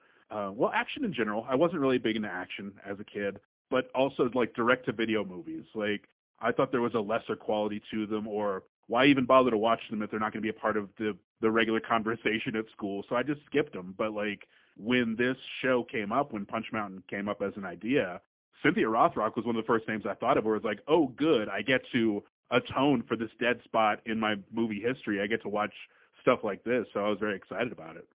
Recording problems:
phone-call audio; poor line; nothing above 3.5 kHz

